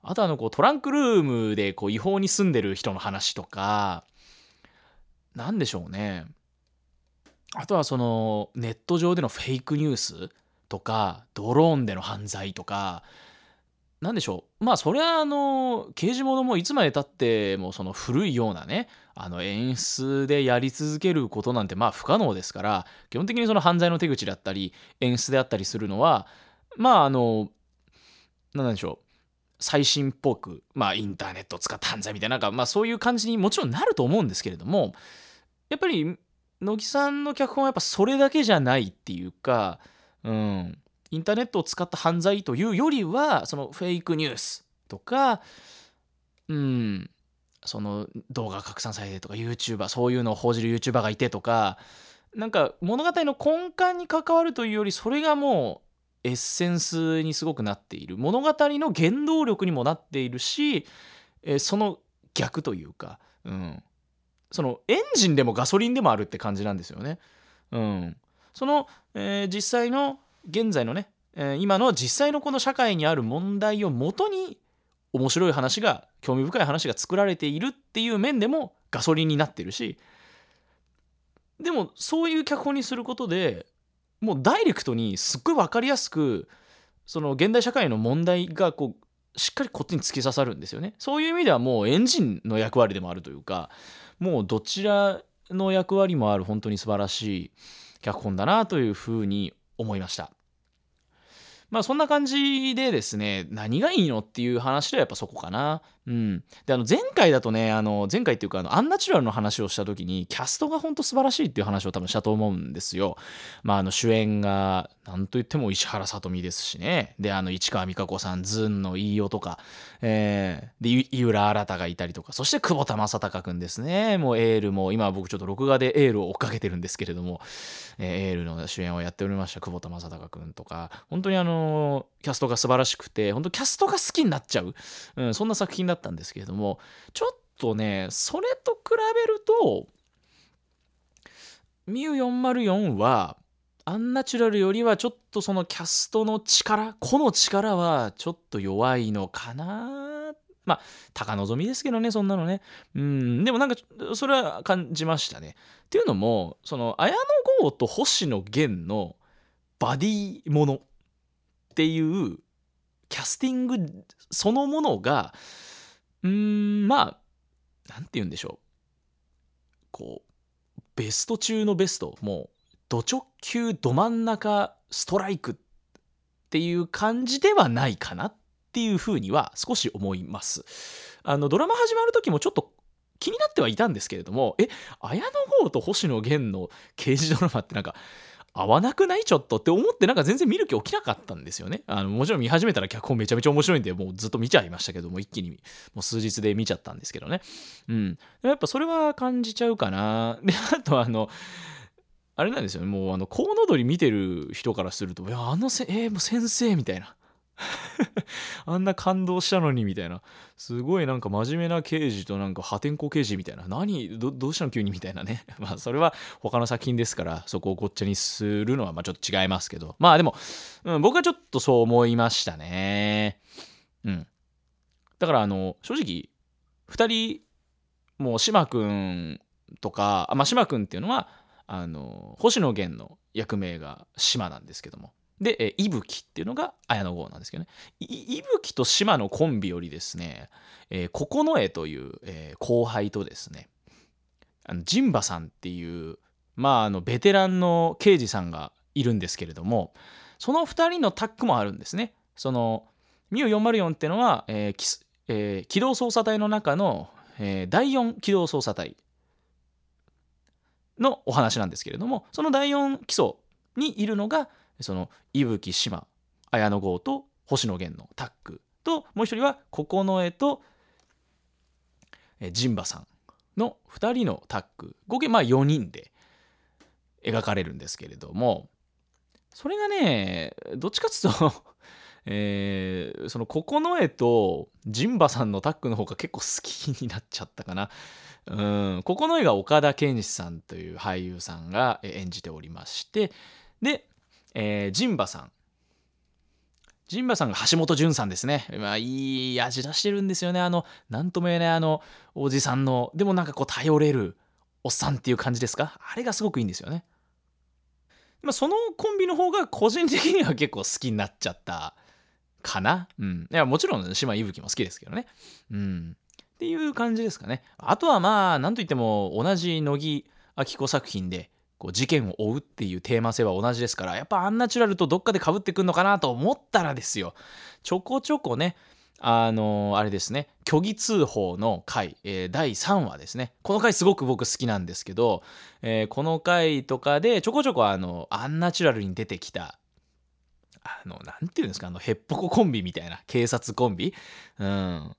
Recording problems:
high frequencies cut off; noticeable; nothing above 8 kHz

